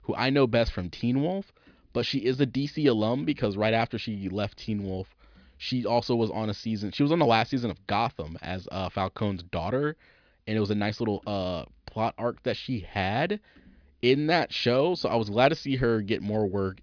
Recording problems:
high frequencies cut off; noticeable; nothing above 5.5 kHz

